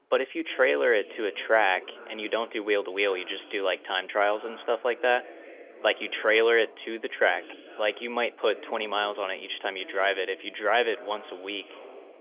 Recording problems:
phone-call audio; nothing above 3.5 kHz
voice in the background; faint; throughout; 20 dB below the speech

